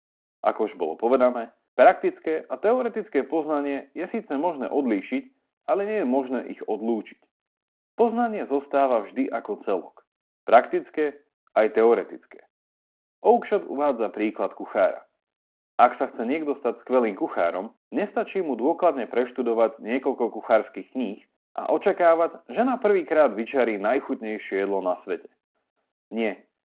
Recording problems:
phone-call audio; nothing above 4 kHz

